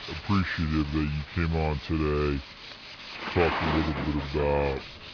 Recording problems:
wrong speed and pitch; too slow and too low; 0.7 times normal speed
garbled, watery; slightly; nothing above 5.5 kHz
high frequencies cut off; slight
rain or running water; loud; throughout; 5 dB below the speech
machinery noise; noticeable; throughout; 15 dB below the speech

